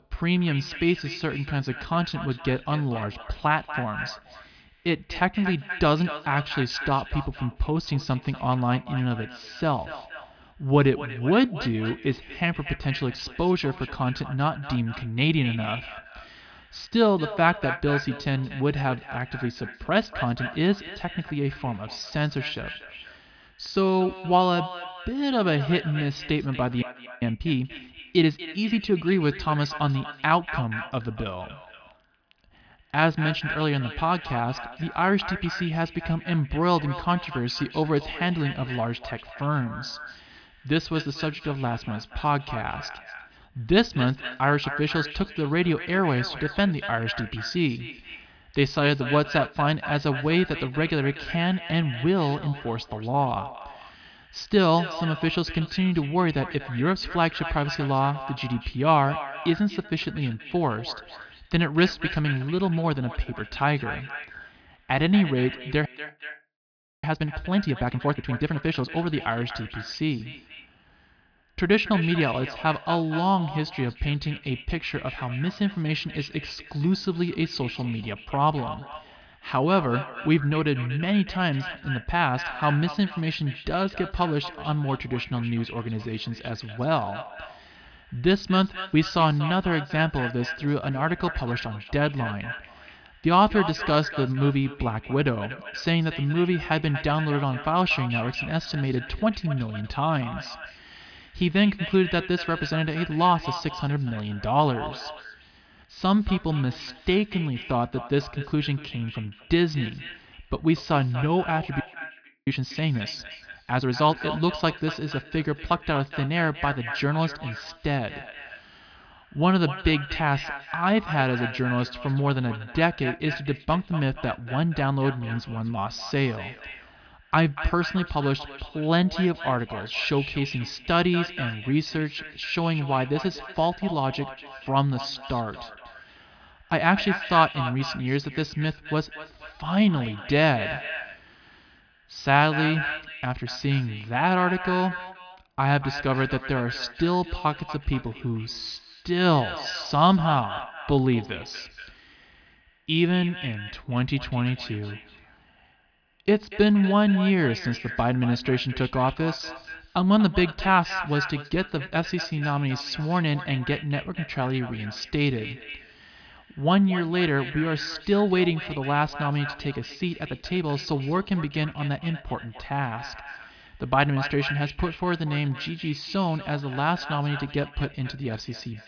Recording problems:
echo of what is said; strong; throughout; 240 ms later, 10 dB below the speech
high frequencies cut off; noticeable; nothing above 5.5 kHz
audio freezing; at 27 s, at 1:06 for 1 s and at 1:52 for 0.5 s

